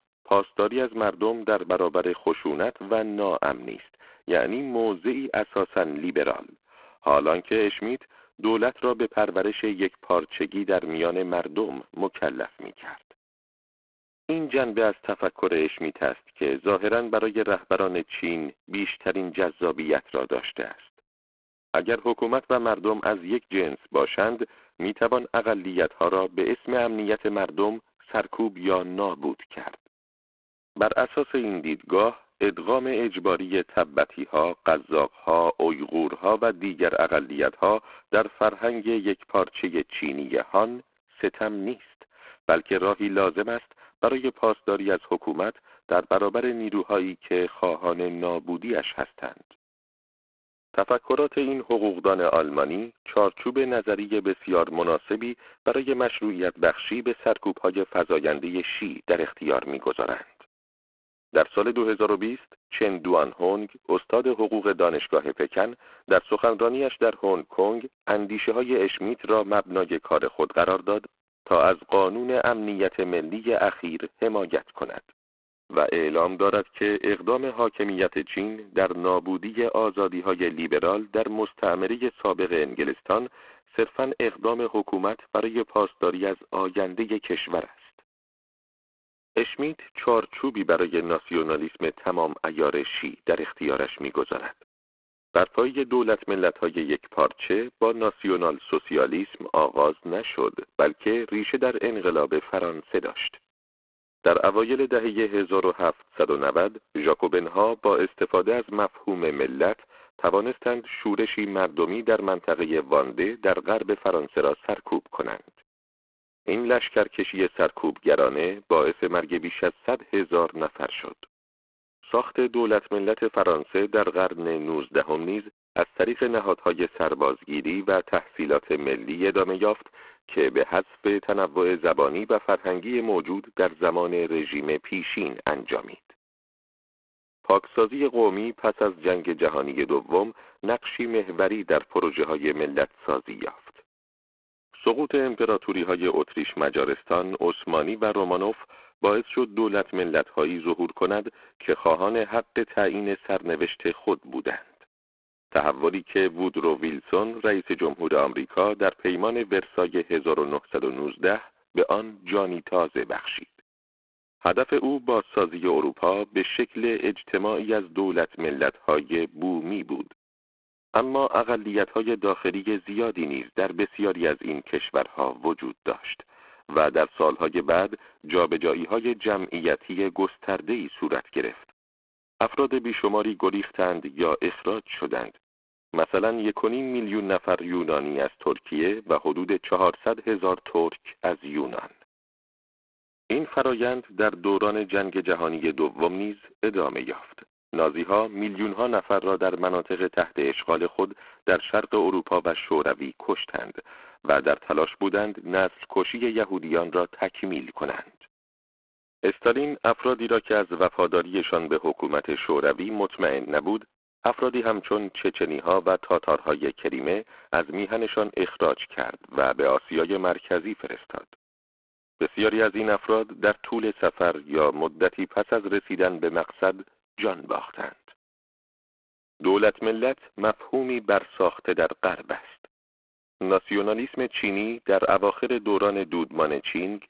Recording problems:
phone-call audio; poor line; nothing above 3.5 kHz

